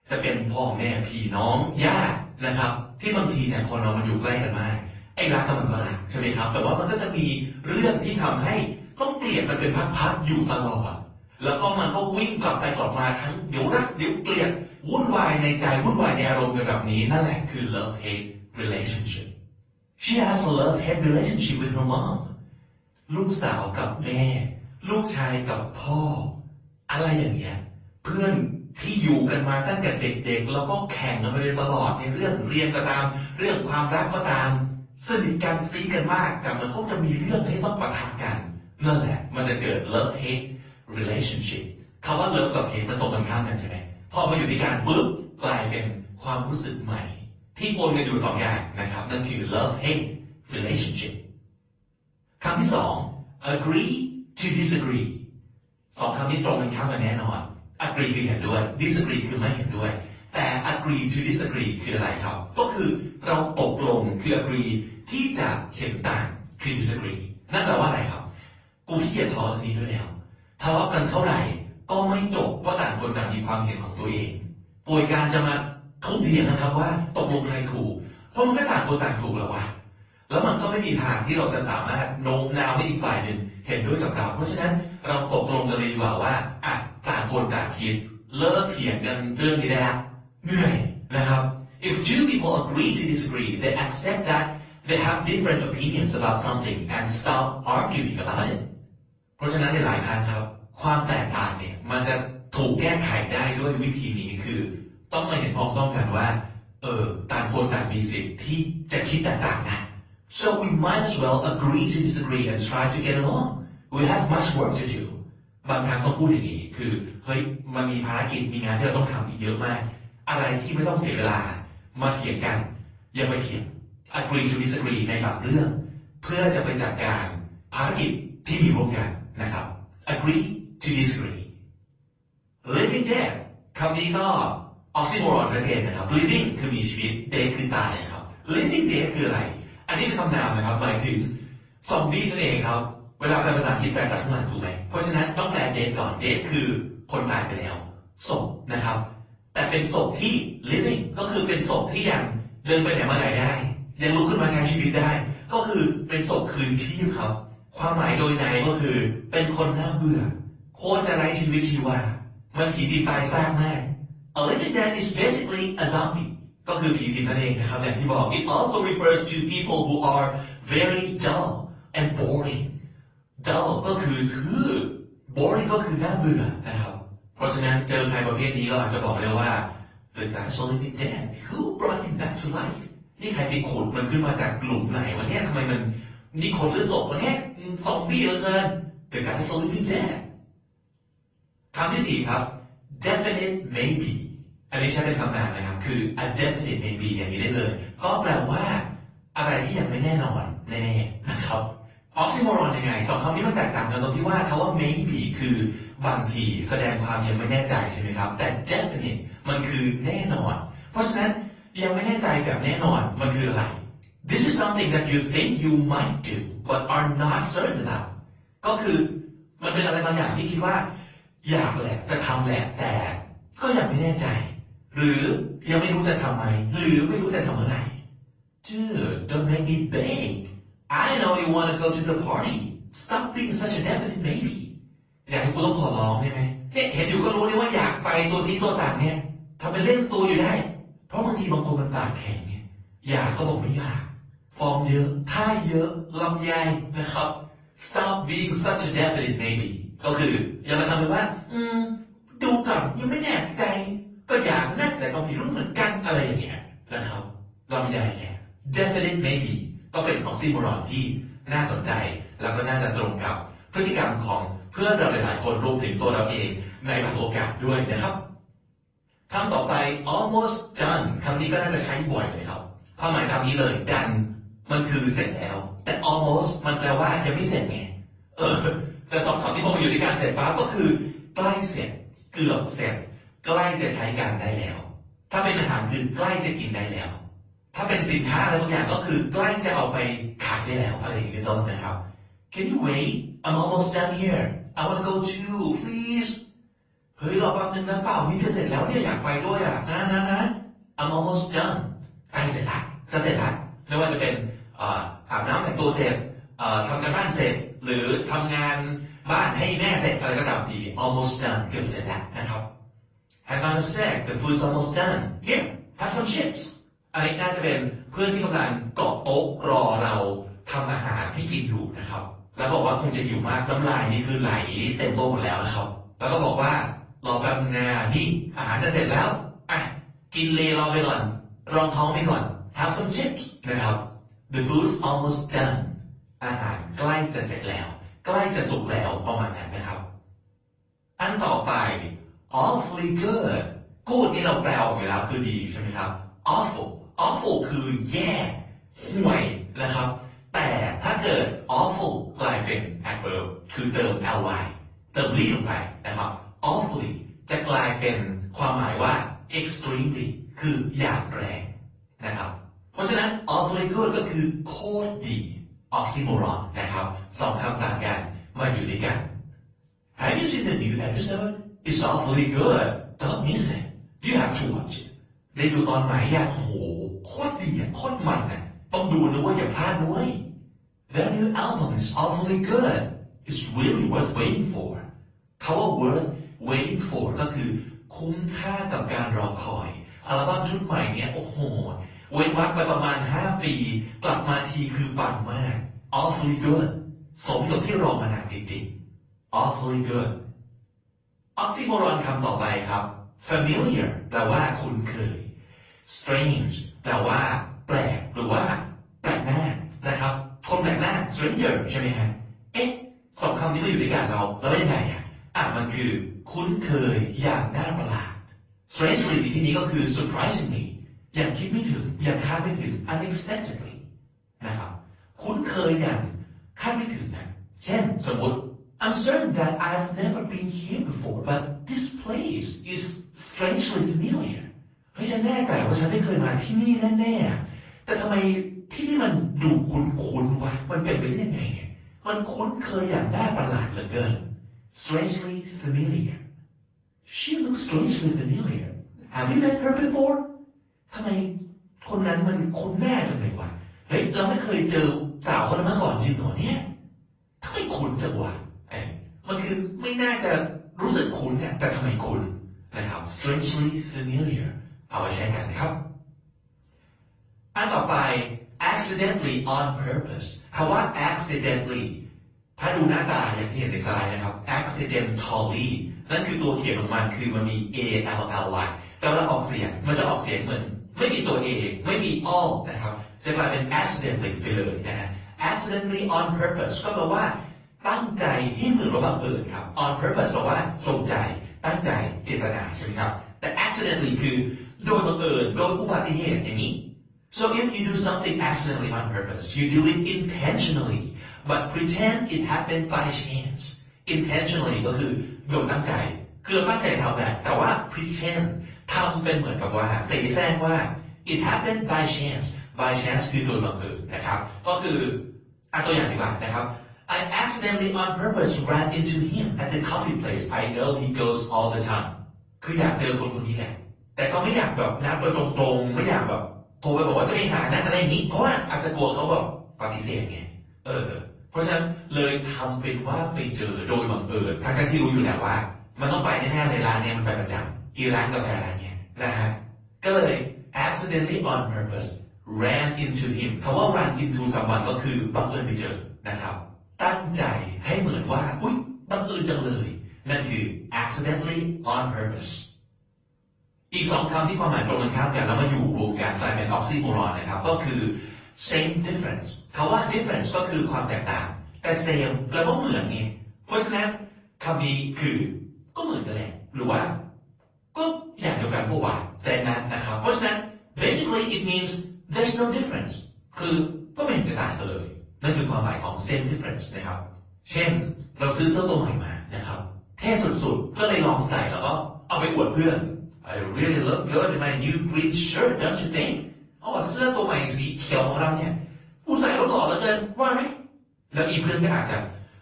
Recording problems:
off-mic speech; far
high frequencies cut off; severe; nothing above 4 kHz
room echo; noticeable; dies away in 0.5 s
garbled, watery; slightly

